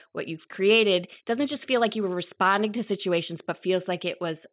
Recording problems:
high frequencies cut off; severe; nothing above 4 kHz

